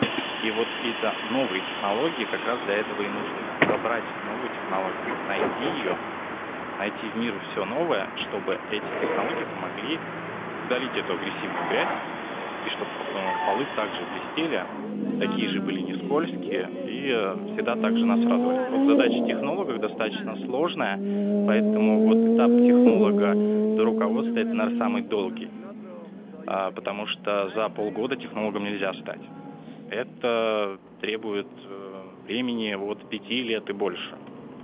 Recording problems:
phone-call audio; nothing above 3.5 kHz
traffic noise; very loud; throughout; 3 dB above the speech

